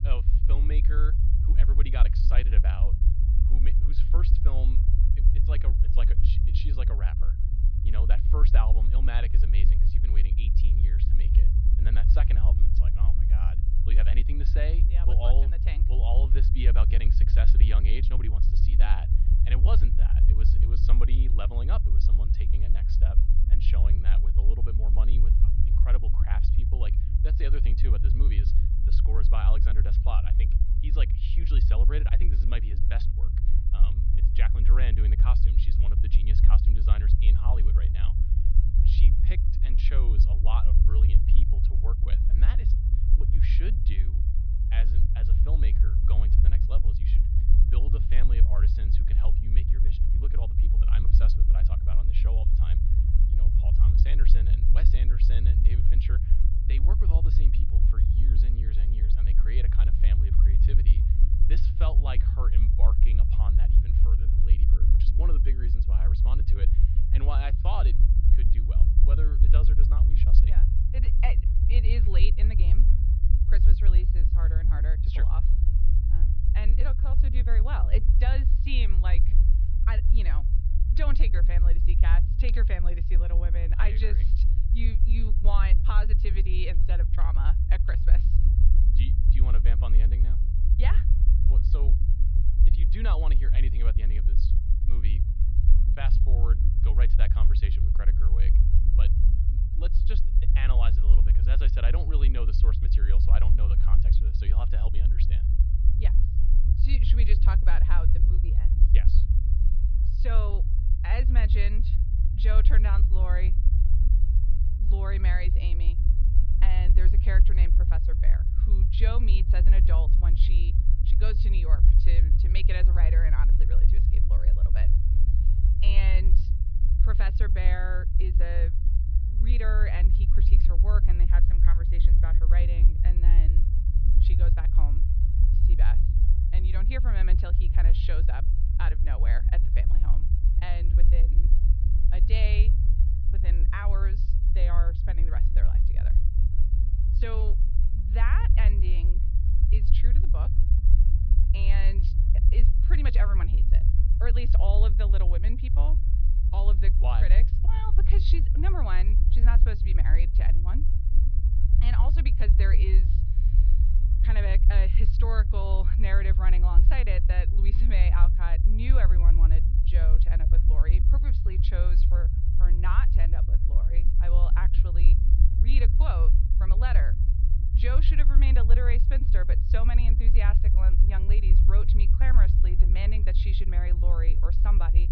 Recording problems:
high frequencies cut off; noticeable; nothing above 5.5 kHz
low rumble; loud; throughout; 4 dB below the speech

